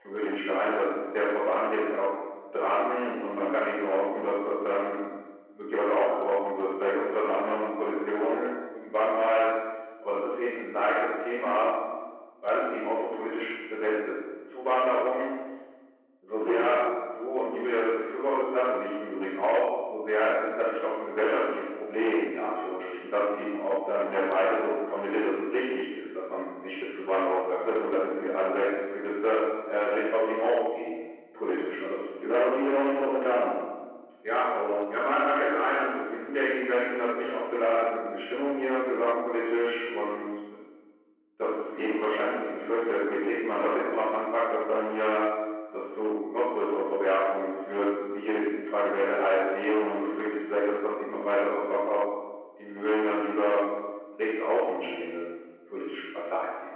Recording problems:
off-mic speech; far
room echo; noticeable; dies away in 1.1 s
phone-call audio
distortion; slight; 10% of the sound clipped

